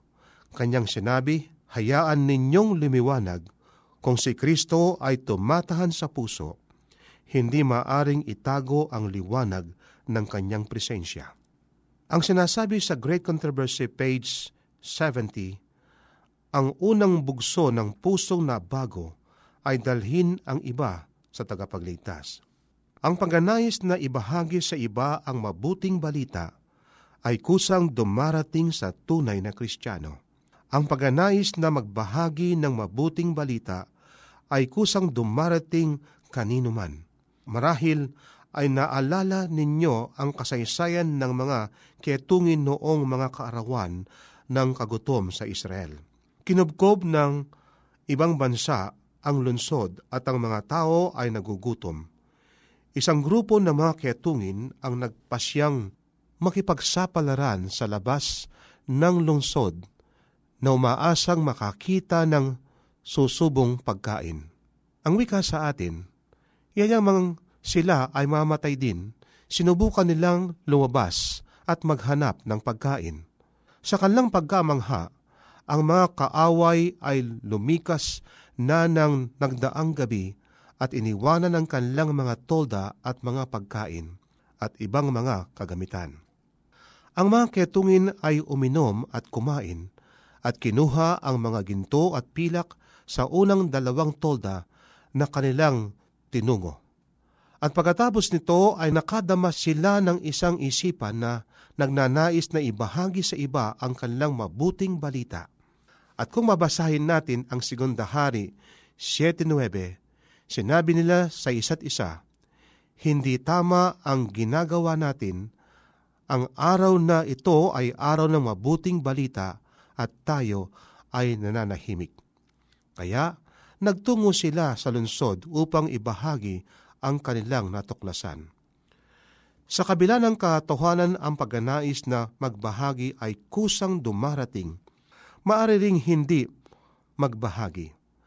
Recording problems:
high frequencies cut off; noticeable; nothing above 8 kHz

